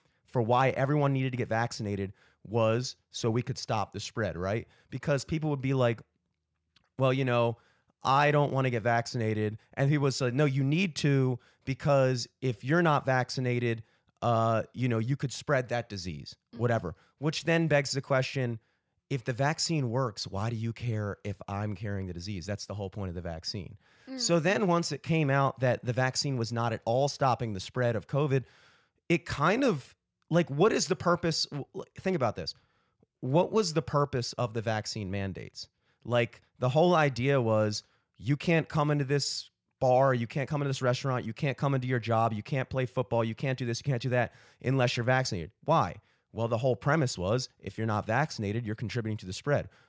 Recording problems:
high frequencies cut off; noticeable; nothing above 8 kHz

